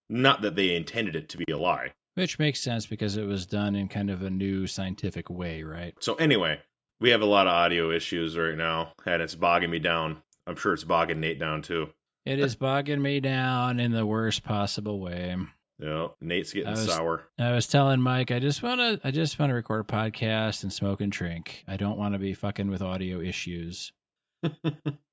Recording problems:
high frequencies cut off; noticeable; nothing above 8 kHz

